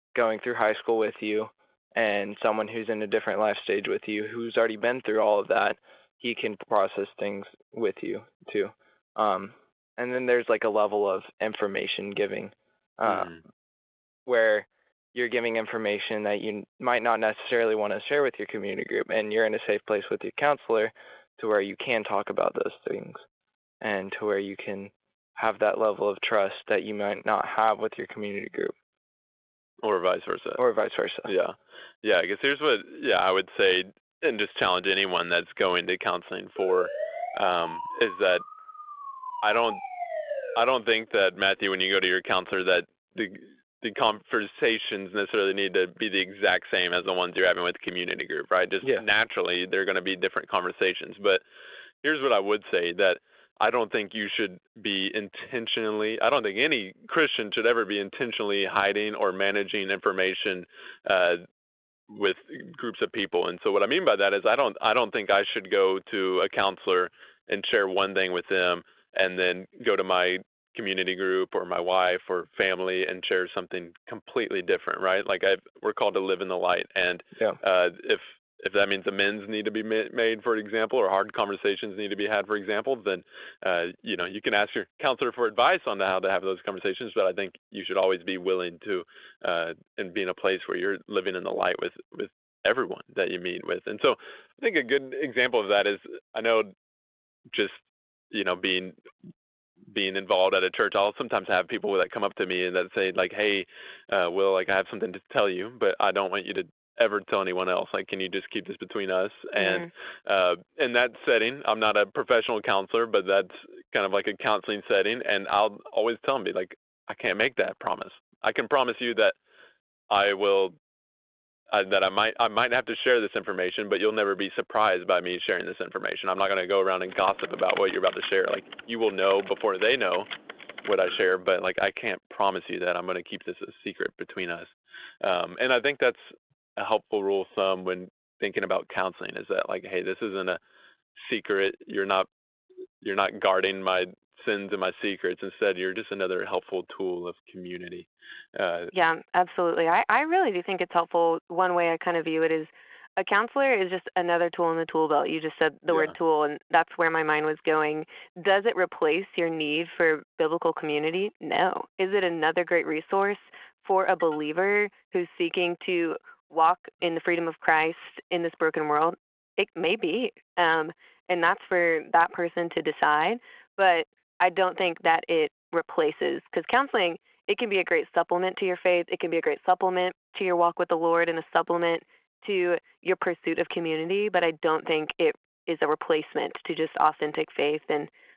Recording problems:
phone-call audio; nothing above 3.5 kHz
siren; noticeable; from 37 to 41 s; peak 6 dB below the speech
keyboard typing; noticeable; from 2:07 to 2:11; peak 5 dB below the speech

